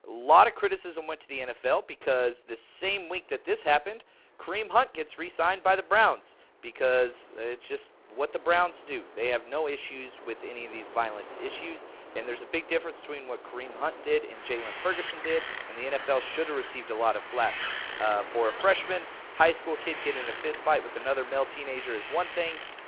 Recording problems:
phone-call audio; poor line
wind in the background; noticeable; throughout; 10 dB below the speech

